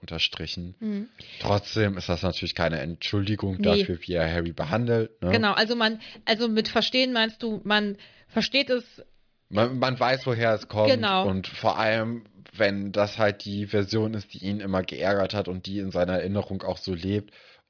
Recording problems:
high frequencies cut off; noticeable; nothing above 5.5 kHz

